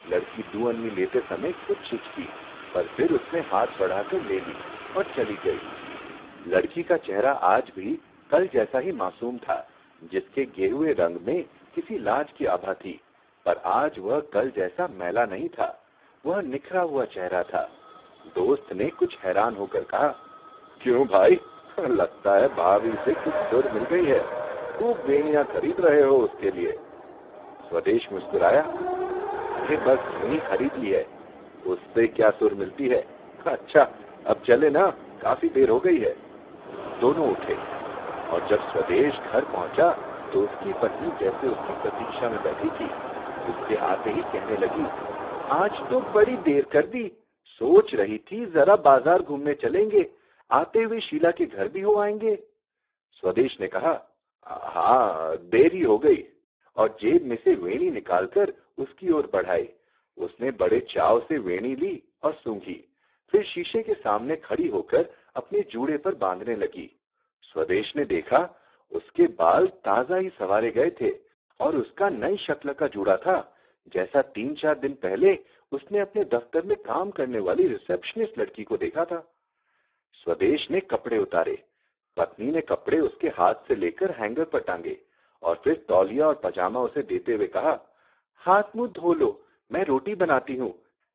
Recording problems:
phone-call audio; poor line; nothing above 3.5 kHz
traffic noise; noticeable; until 46 s; 10 dB below the speech

